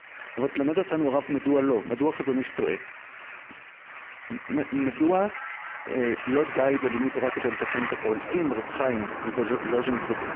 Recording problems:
phone-call audio; poor line
traffic noise; loud; throughout; 9 dB below the speech

